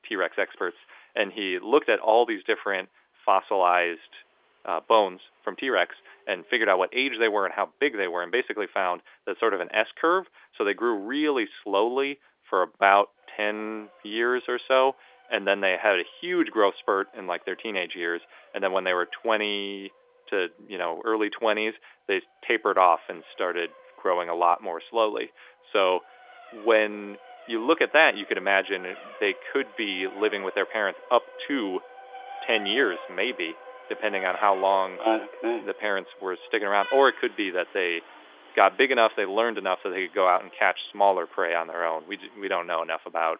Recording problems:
phone-call audio; nothing above 3.5 kHz
traffic noise; noticeable; throughout; 20 dB below the speech

